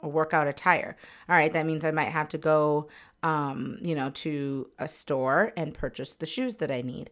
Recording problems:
high frequencies cut off; severe; nothing above 4 kHz

